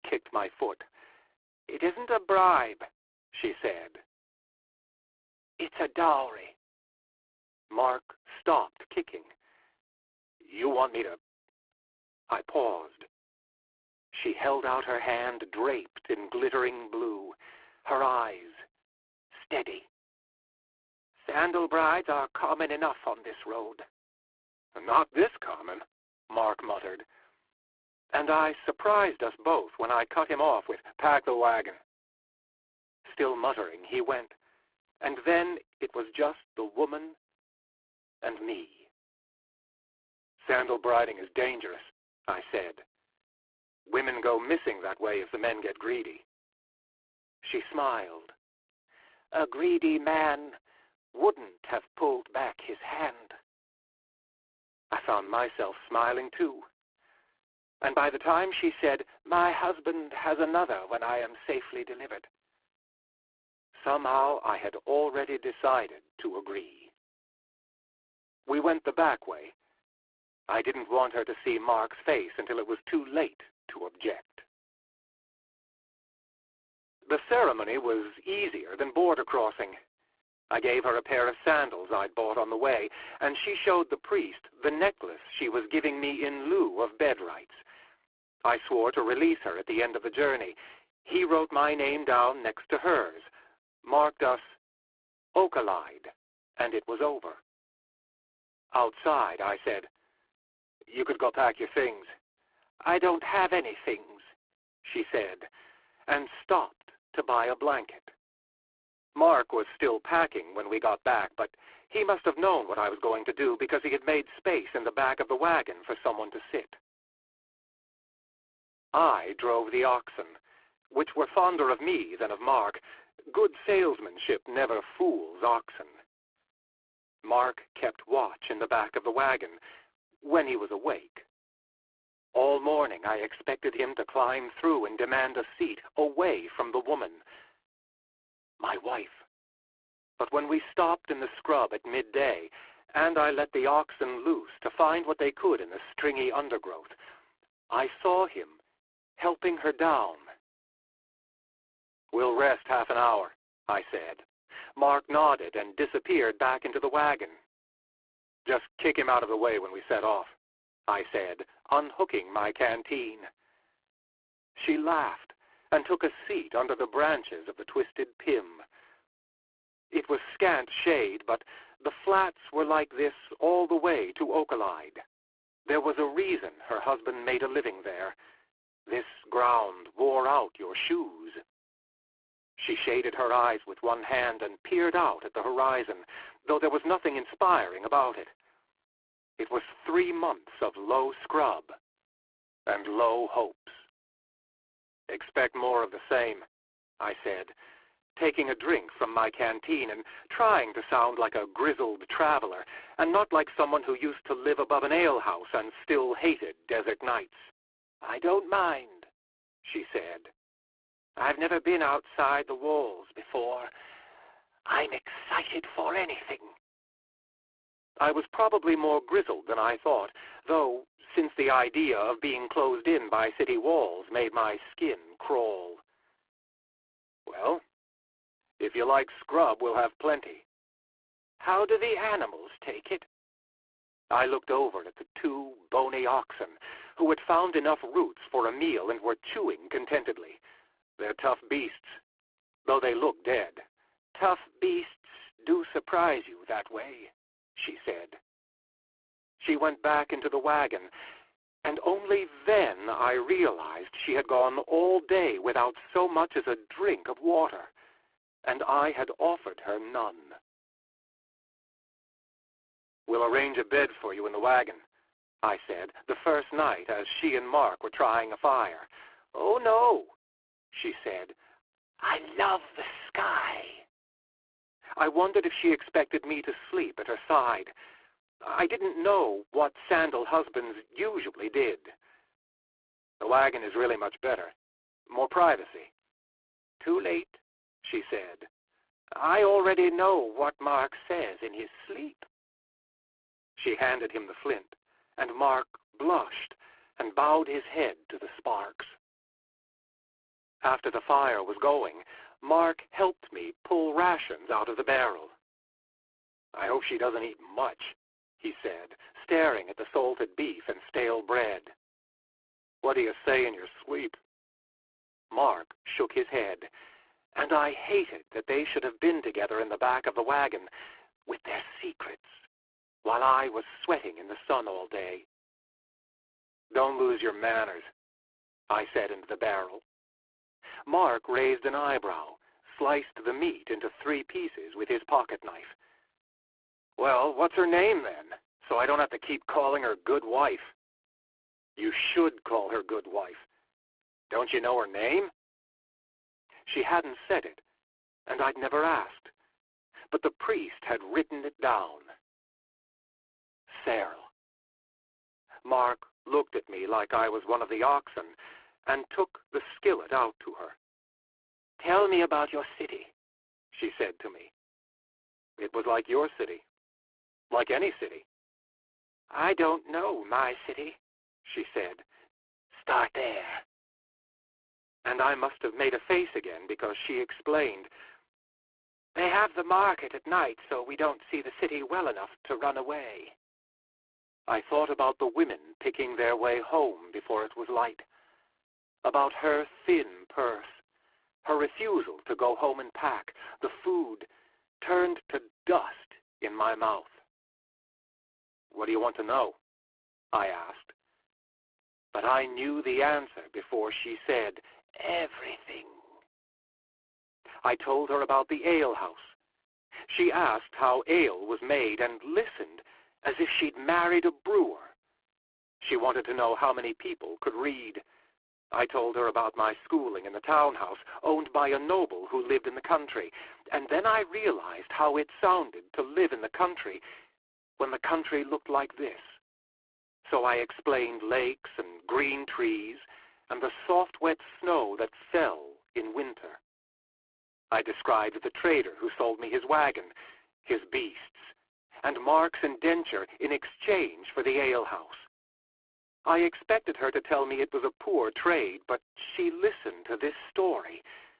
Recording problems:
phone-call audio; poor line; nothing above 3.5 kHz

